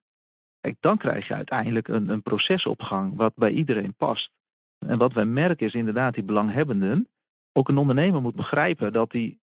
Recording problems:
phone-call audio; nothing above 3.5 kHz

